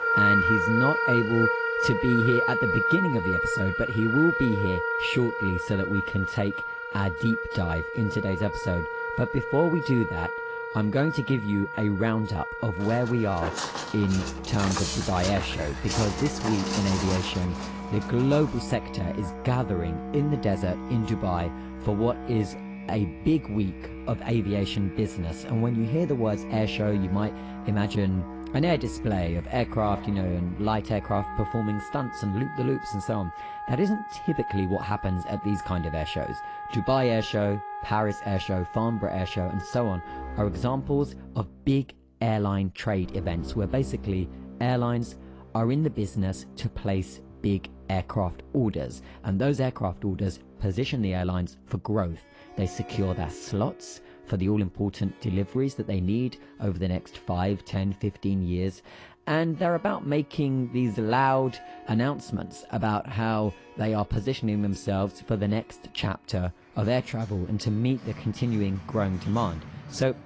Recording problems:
high frequencies cut off; noticeable; nothing above 8 kHz
garbled, watery; slightly
background music; loud; throughout; 4 dB below the speech
footsteps; noticeable; from 13 to 19 s; peak 1 dB below the speech

